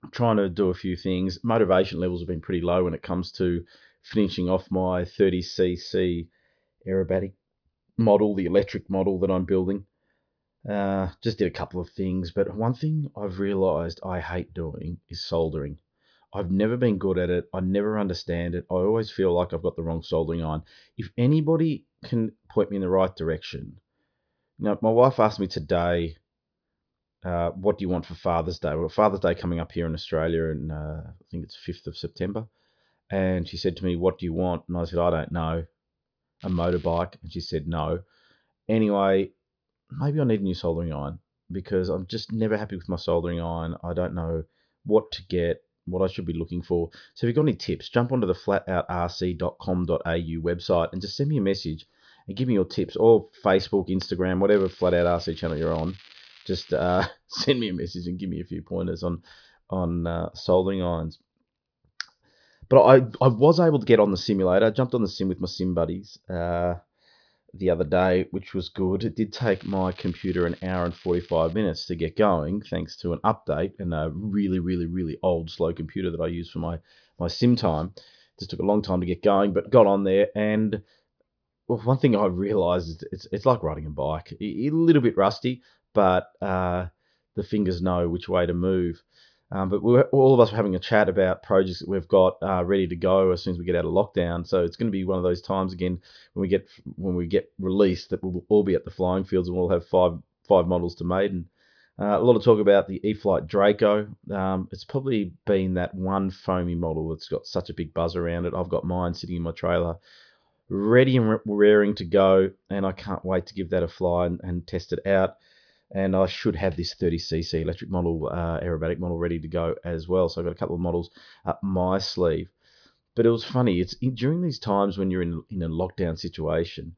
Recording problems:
high frequencies cut off; noticeable; nothing above 5.5 kHz
crackling; faint; at 36 s, from 55 to 57 s and from 1:09 to 1:12; 25 dB below the speech

